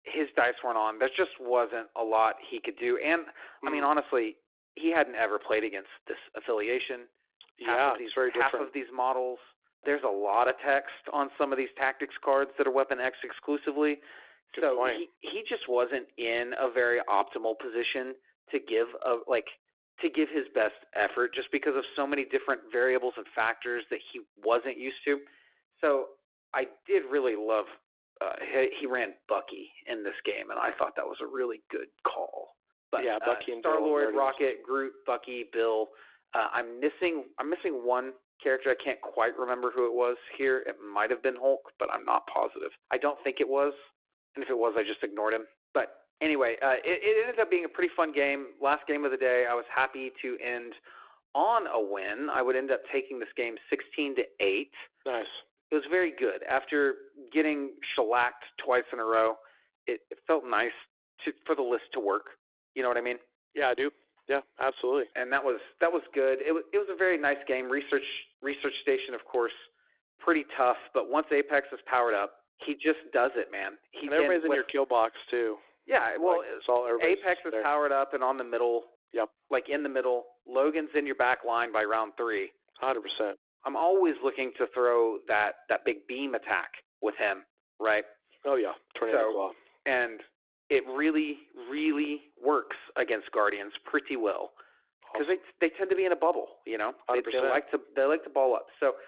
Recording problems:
phone-call audio

